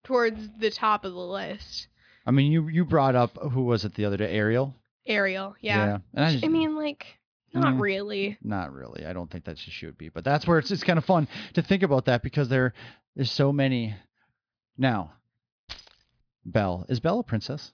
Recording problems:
high frequencies cut off; noticeable; nothing above 5.5 kHz
jangling keys; faint; at 16 s; peak 15 dB below the speech

